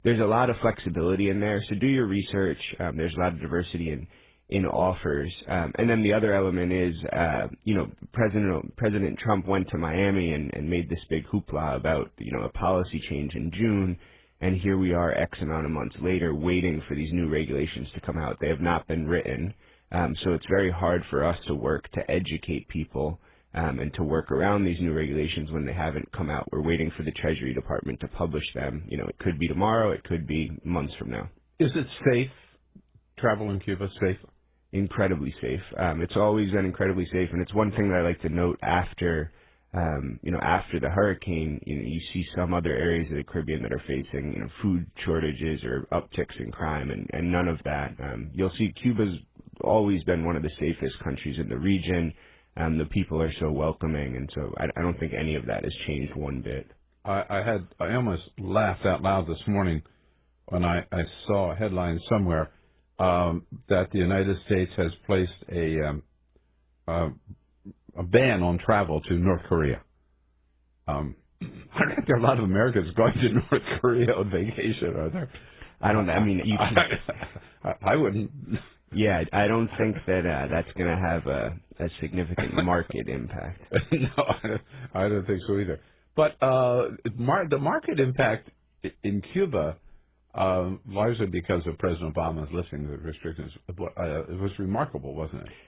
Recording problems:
garbled, watery; badly
high frequencies cut off; severe; nothing above 4 kHz

